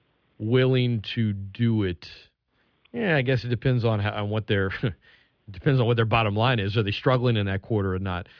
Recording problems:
high frequencies cut off; noticeable; nothing above 5.5 kHz

